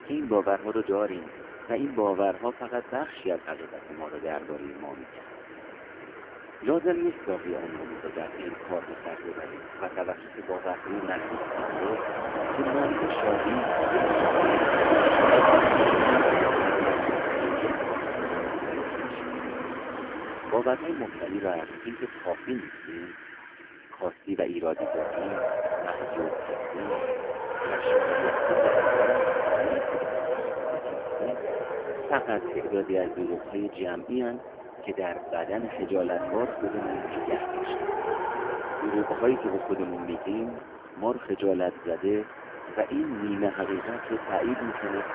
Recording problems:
phone-call audio; poor line
traffic noise; very loud; throughout; 4 dB above the speech

